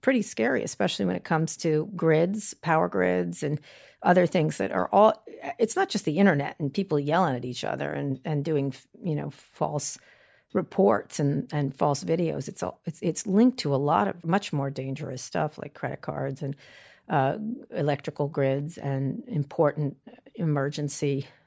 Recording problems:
high frequencies cut off; noticeable; nothing above 8 kHz

